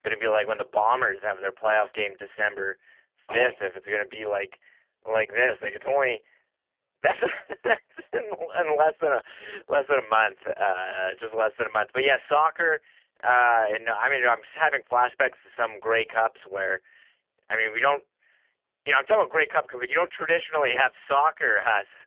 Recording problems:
phone-call audio; poor line; nothing above 3 kHz

